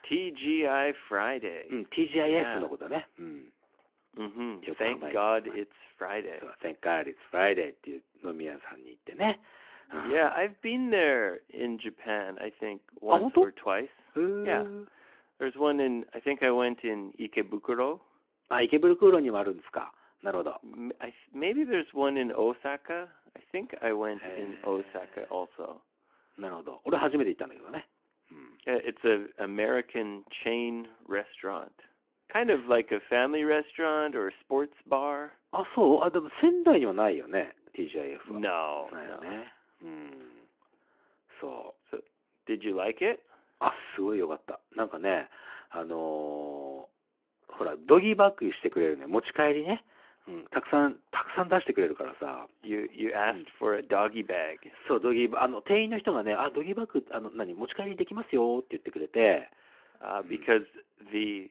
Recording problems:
phone-call audio

